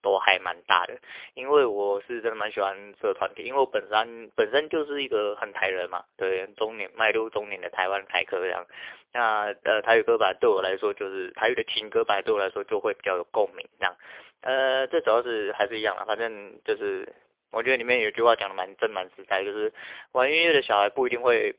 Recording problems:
phone-call audio; poor line; nothing above 3.5 kHz

